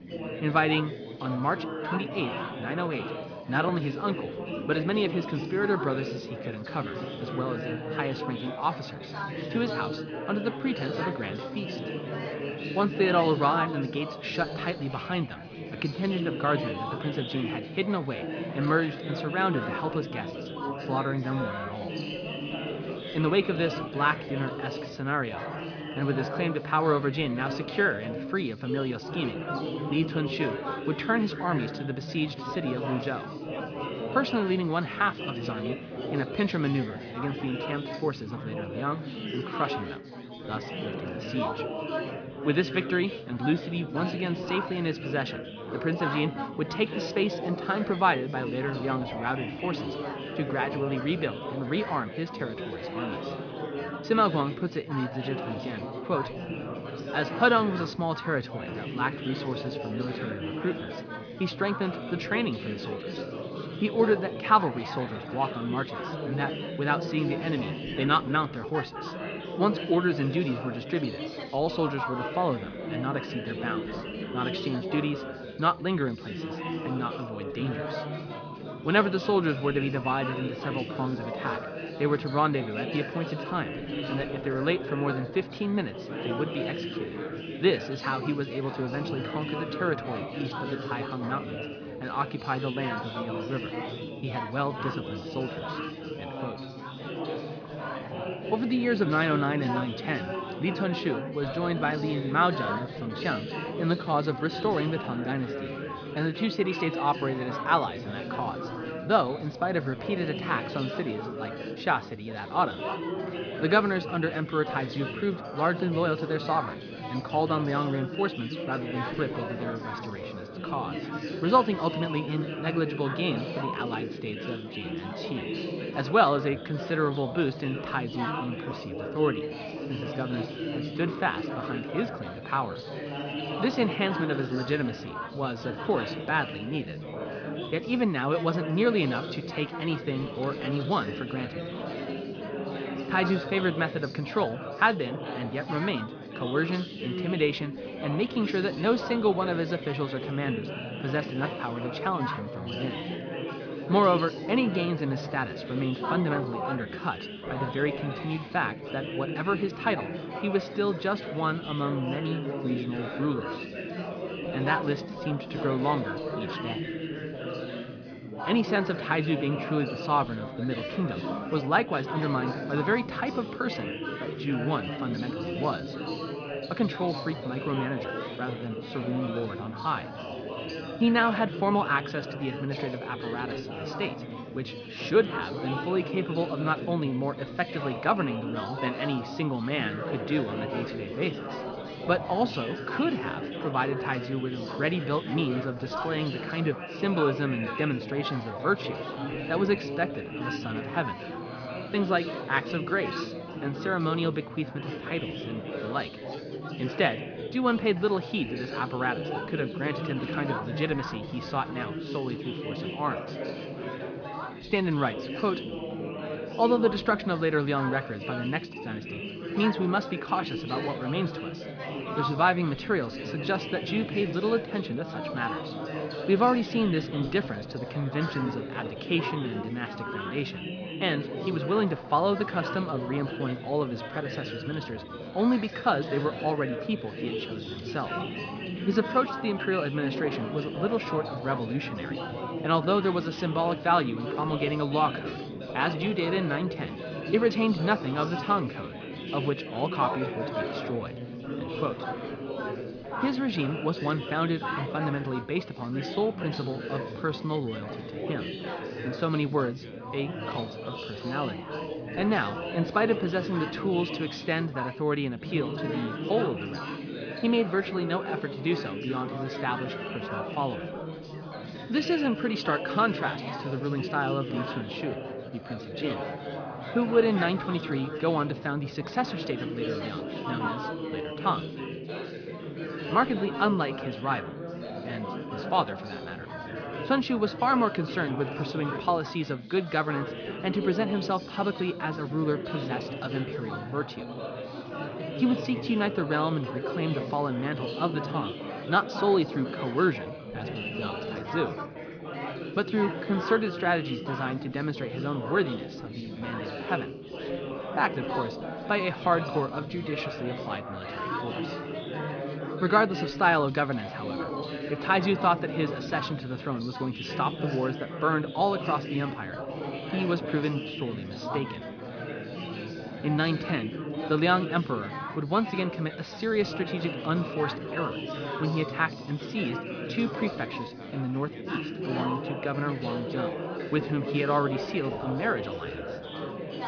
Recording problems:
high frequencies cut off; noticeable; nothing above 5.5 kHz
chatter from many people; loud; throughout; 6 dB below the speech

